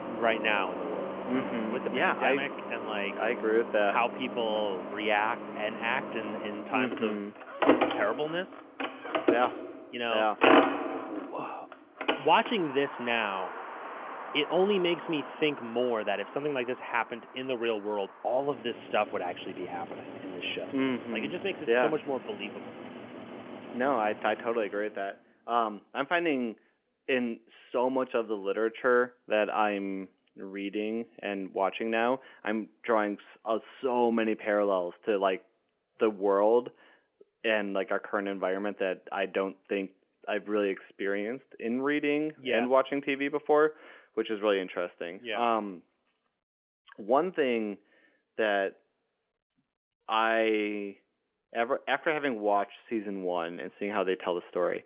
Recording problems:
phone-call audio; nothing above 3 kHz
traffic noise; loud; until 25 s; 4 dB below the speech

